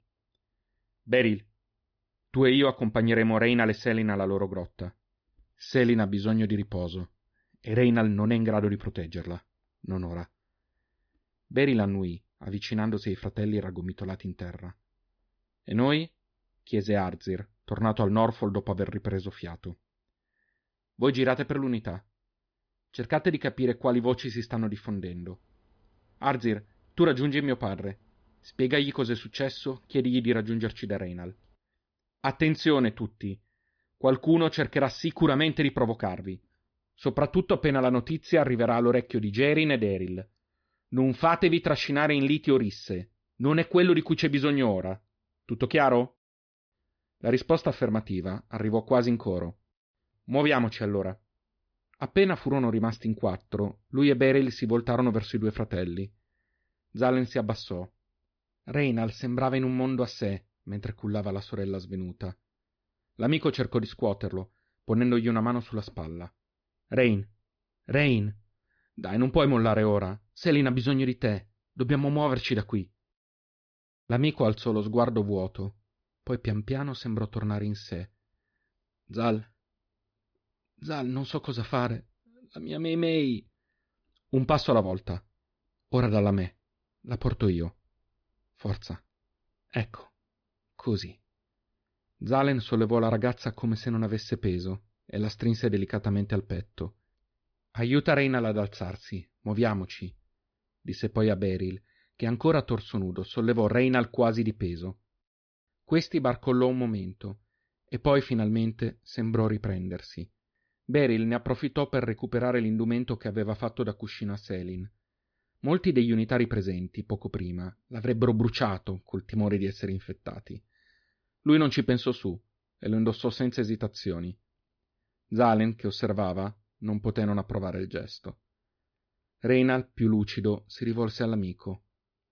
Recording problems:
high frequencies cut off; noticeable; nothing above 5.5 kHz

